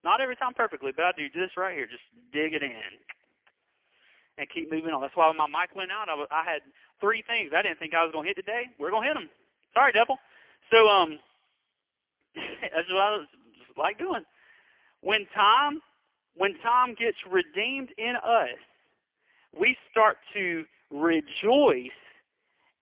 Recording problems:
phone-call audio; poor line; nothing above 3.5 kHz

